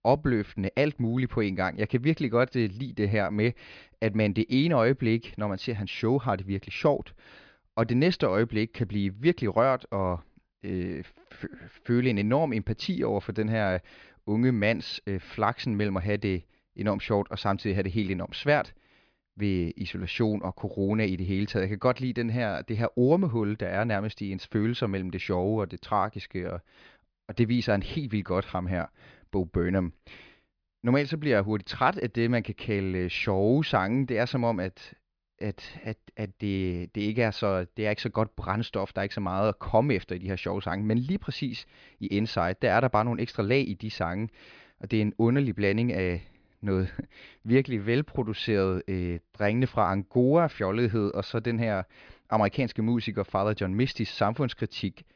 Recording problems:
high frequencies cut off; noticeable; nothing above 5.5 kHz

